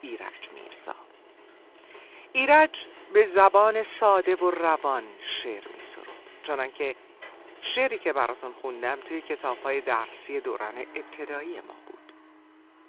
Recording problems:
phone-call audio
traffic noise; faint; throughout; 25 dB below the speech

